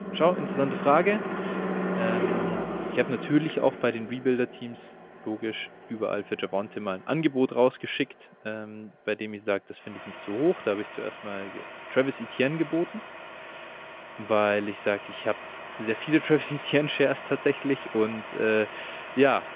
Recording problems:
phone-call audio; nothing above 3.5 kHz
traffic noise; loud; throughout; 8 dB below the speech

